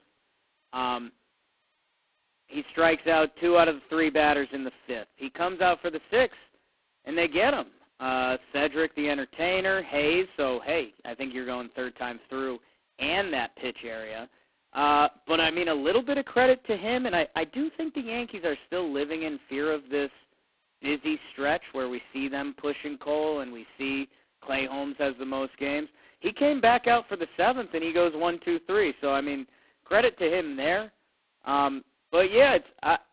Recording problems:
phone-call audio; poor line; nothing above 4 kHz

